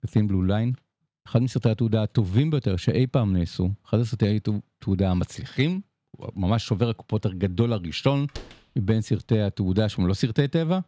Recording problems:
high frequencies cut off; noticeable; nothing above 8 kHz
door banging; faint; at 8.5 s; peak 15 dB below the speech

